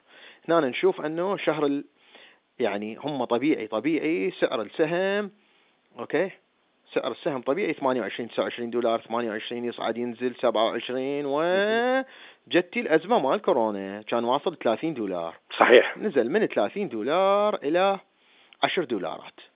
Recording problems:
phone-call audio; nothing above 3.5 kHz

